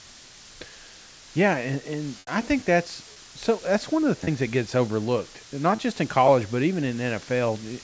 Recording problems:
high frequencies cut off; noticeable; nothing above 8 kHz
muffled; very slightly; fading above 3.5 kHz
hiss; noticeable; throughout; 20 dB below the speech
choppy; occasionally; 2% of the speech affected

